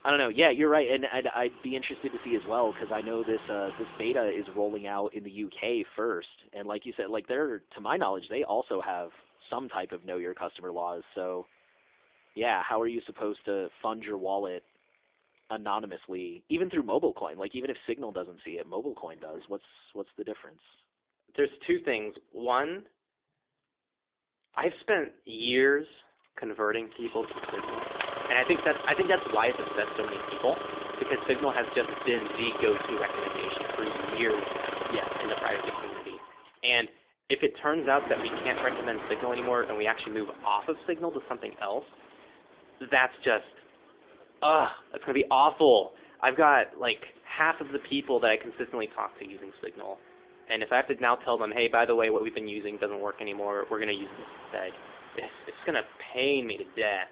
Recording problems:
phone-call audio; nothing above 3.5 kHz
traffic noise; loud; throughout; 9 dB below the speech

